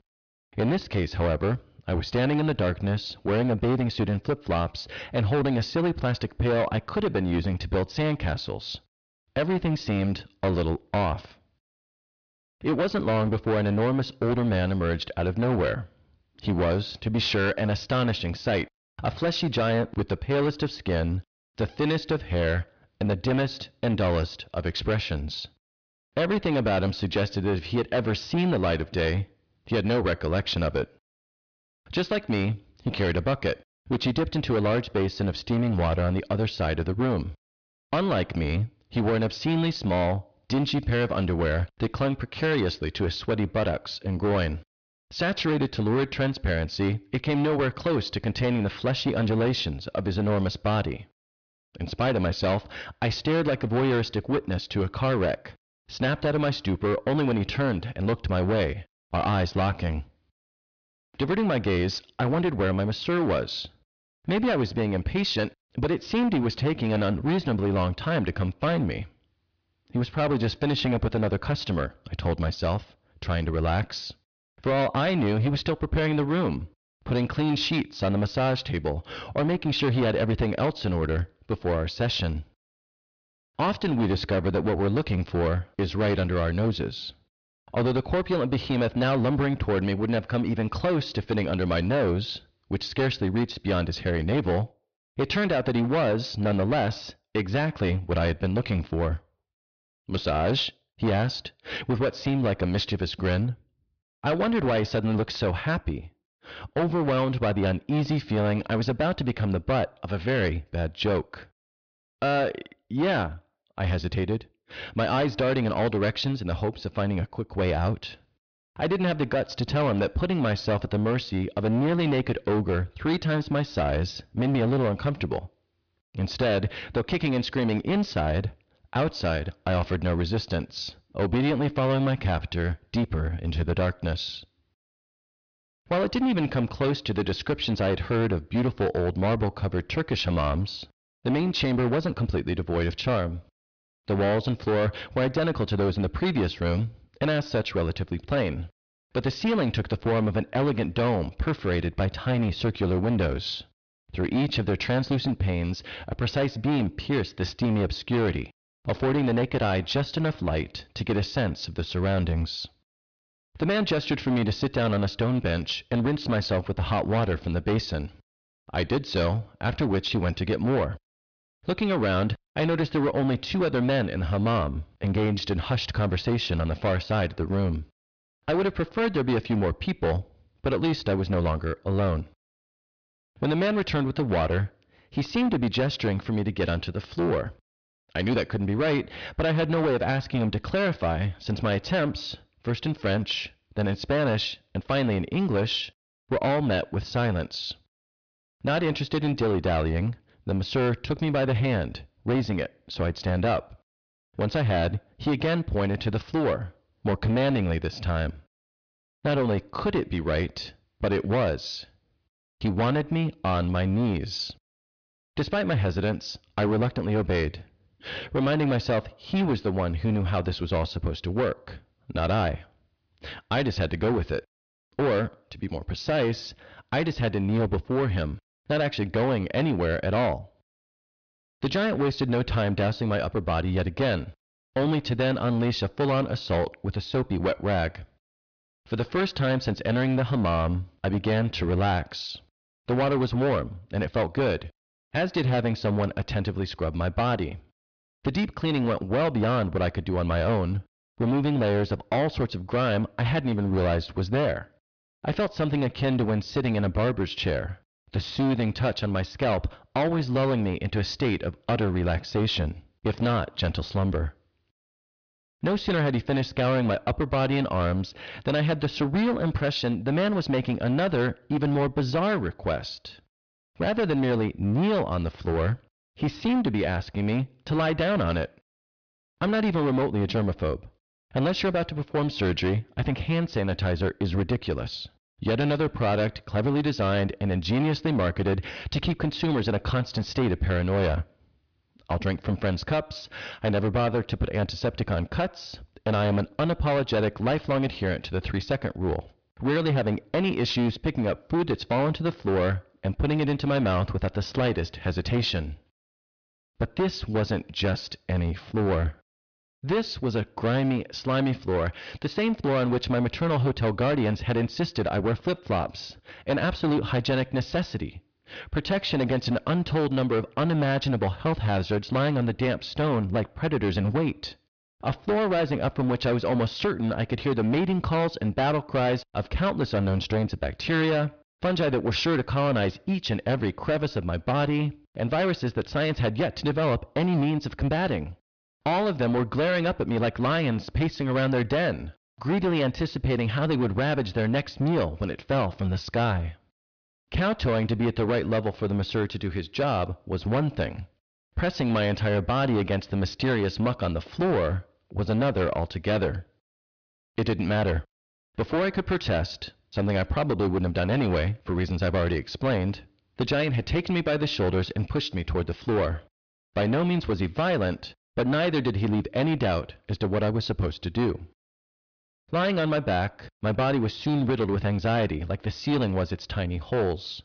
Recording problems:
distortion; heavy; 15% of the sound clipped
high frequencies cut off; noticeable; nothing above 5.5 kHz

